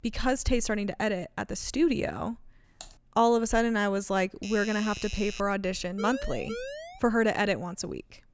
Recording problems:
high frequencies cut off; noticeable; nothing above 8 kHz
keyboard typing; faint; at 3 s; peak 20 dB below the speech
doorbell; noticeable; from 4.5 to 5.5 s; peak 10 dB below the speech
siren; noticeable; from 6 to 7 s; peak 9 dB below the speech

